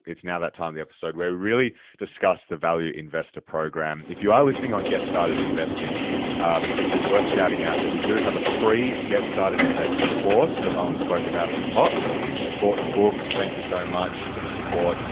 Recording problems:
phone-call audio; nothing above 3.5 kHz
traffic noise; loud; from 4.5 s on; 1 dB below the speech

